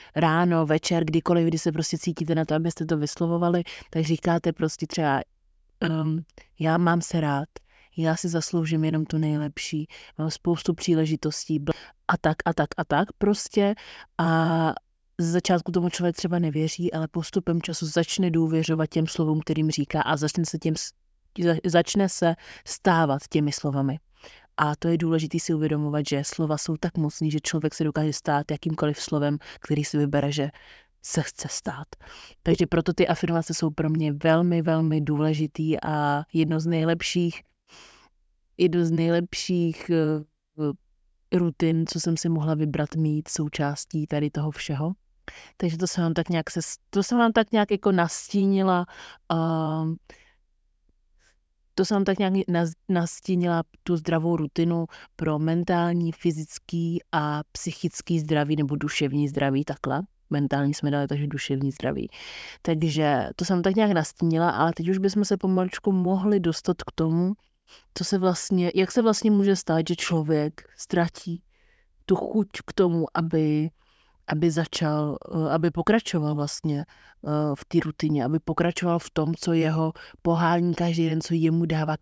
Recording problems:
high frequencies cut off; noticeable; nothing above 8 kHz

